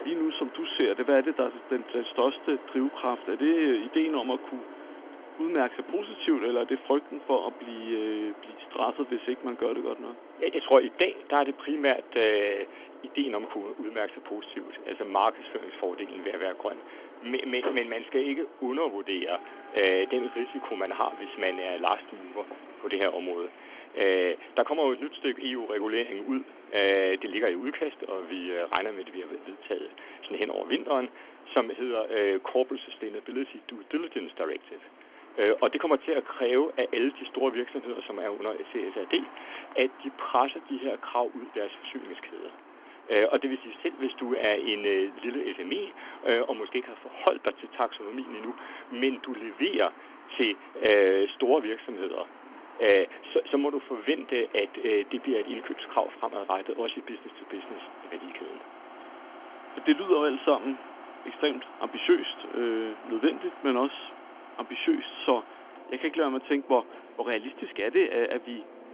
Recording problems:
phone-call audio; nothing above 3.5 kHz
traffic noise; noticeable; throughout; 20 dB below the speech

